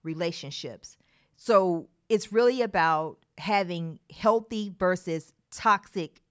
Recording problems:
high frequencies cut off; noticeable; nothing above 8 kHz

